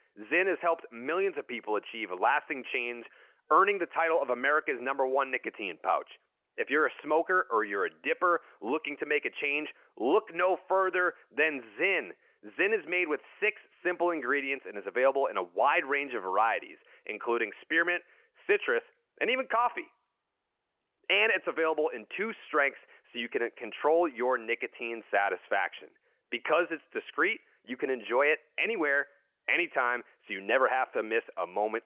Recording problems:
phone-call audio

